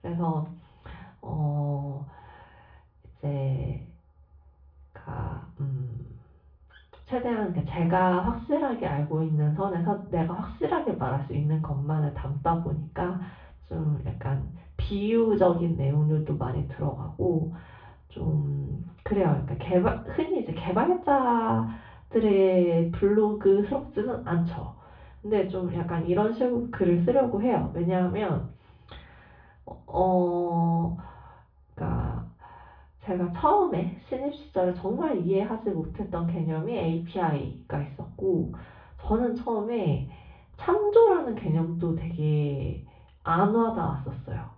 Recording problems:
off-mic speech; far
room echo; slight; dies away in 0.3 s
muffled; very slightly; fading above 3.5 kHz
high frequencies cut off; slight; nothing above 5.5 kHz

